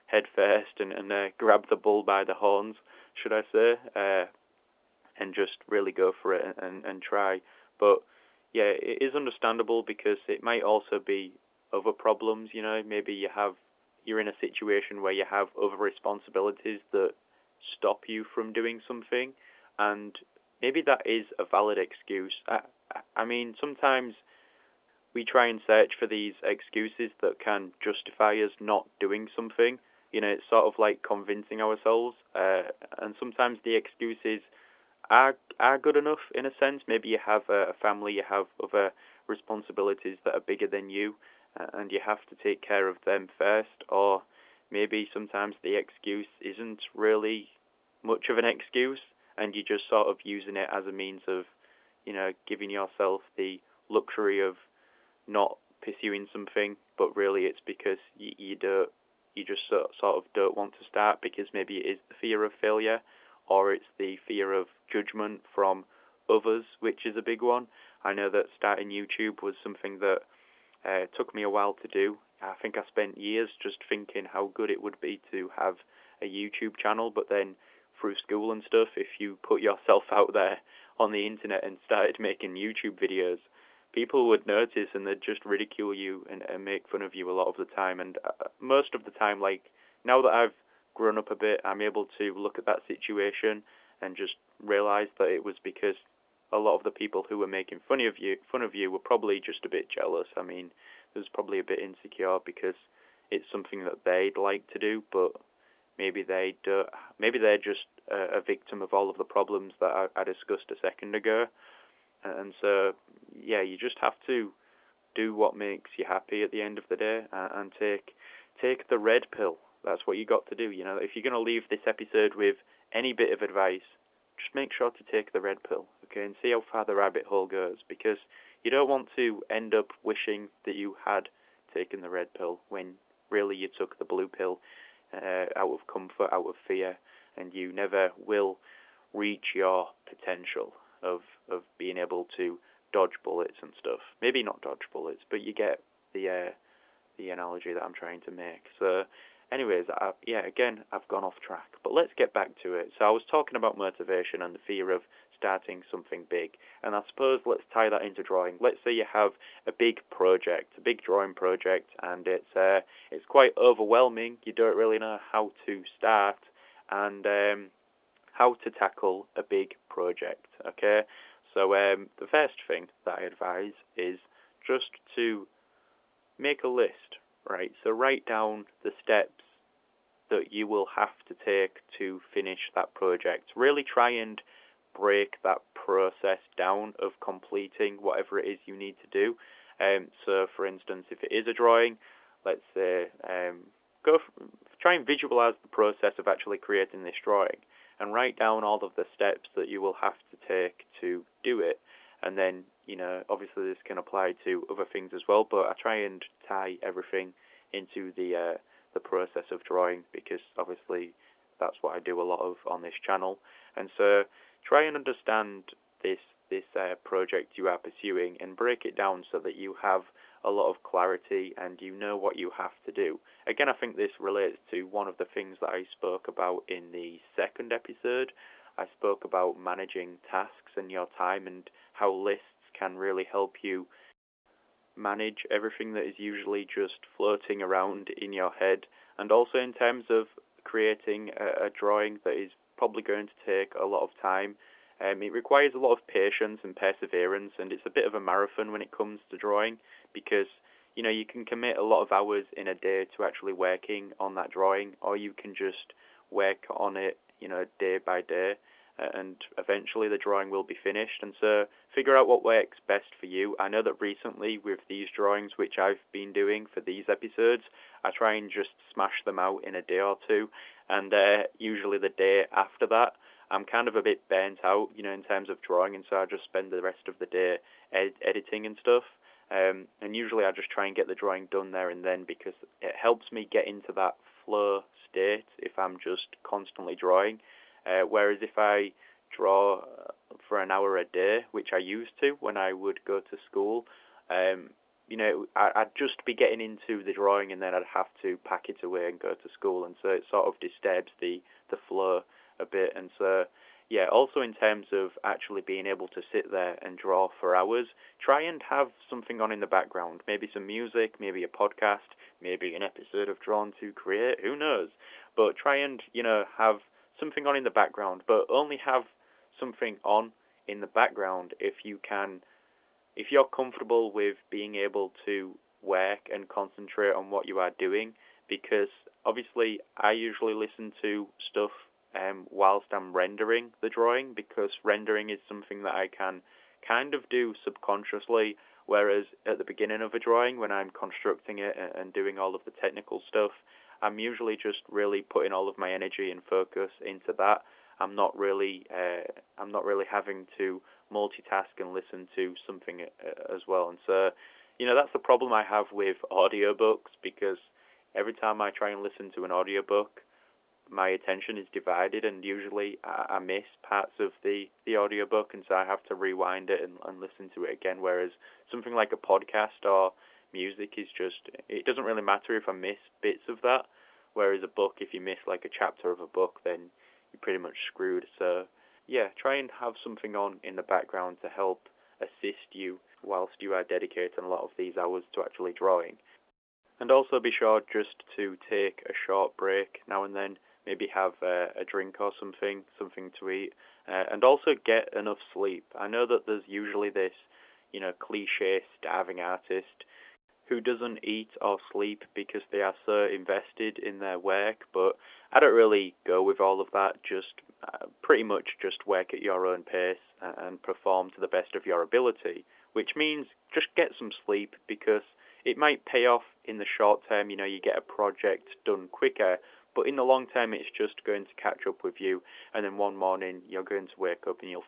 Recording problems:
phone-call audio; nothing above 3.5 kHz

